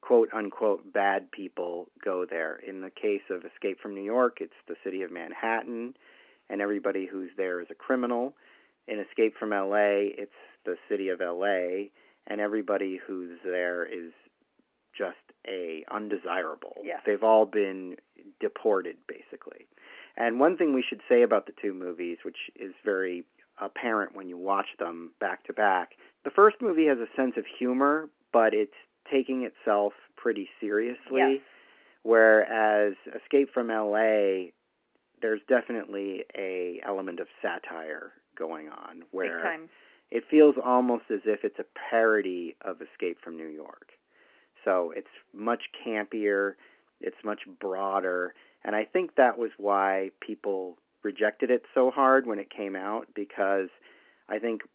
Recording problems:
phone-call audio

